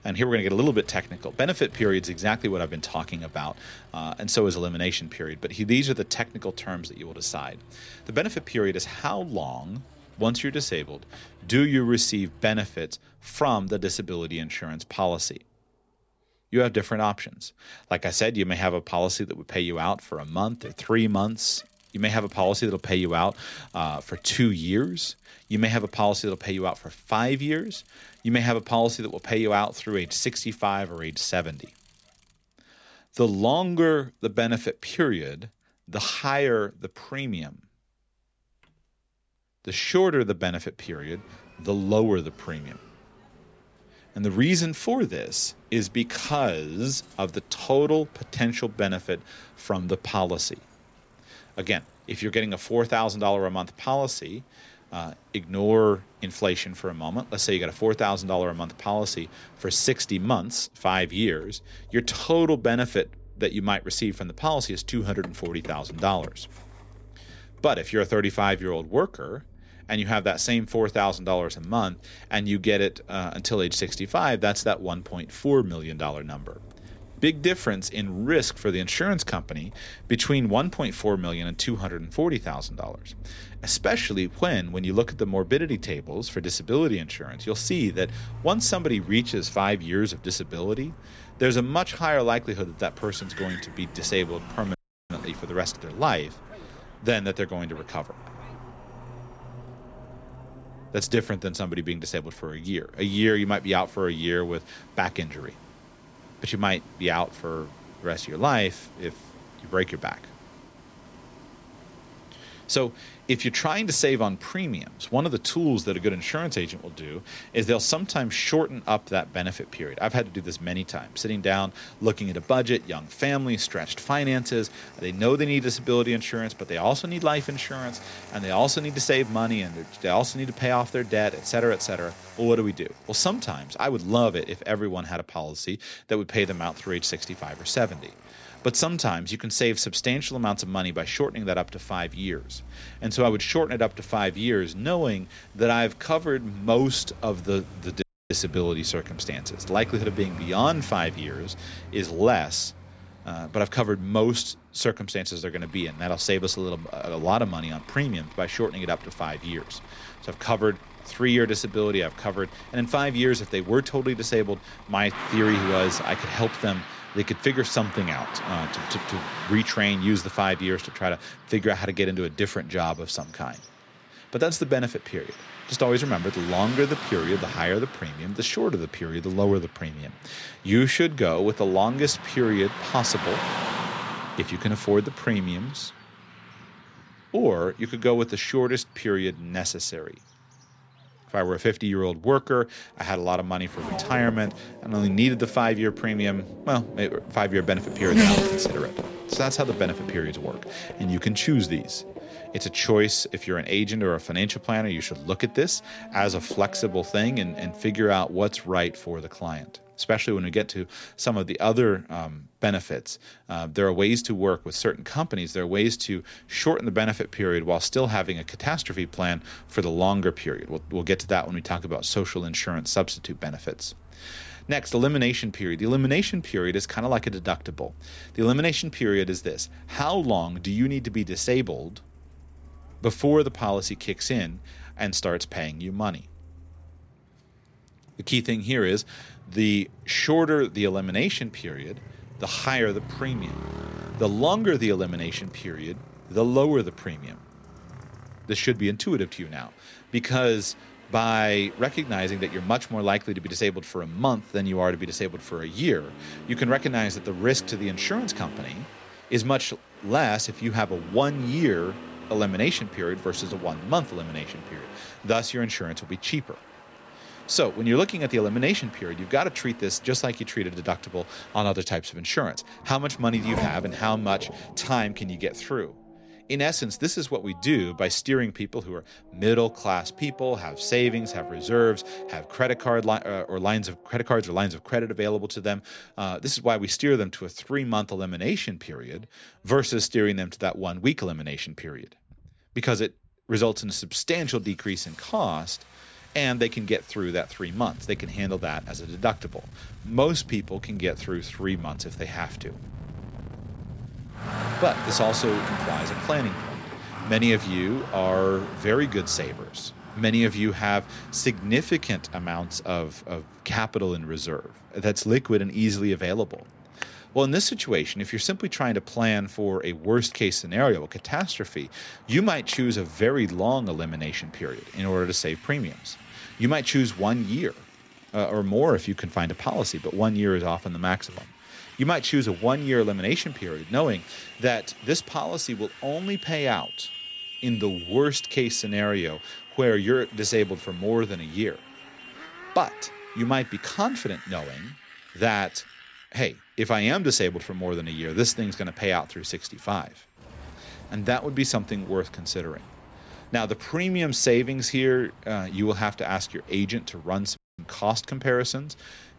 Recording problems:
high frequencies cut off; noticeable; nothing above 8 kHz
traffic noise; noticeable; throughout; 15 dB below the speech
audio cutting out; at 1:35, at 2:28 and at 5:58

